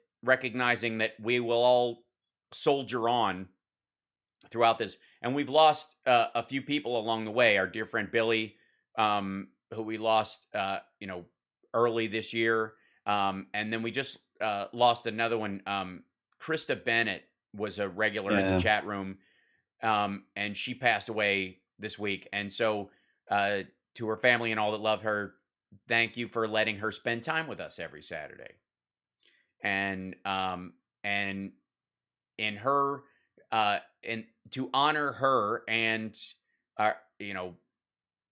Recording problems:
high frequencies cut off; severe; nothing above 4 kHz

